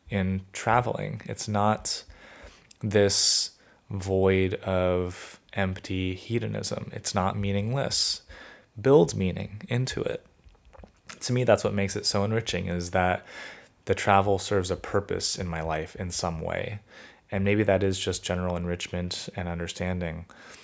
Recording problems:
high frequencies cut off; noticeable; nothing above 8 kHz

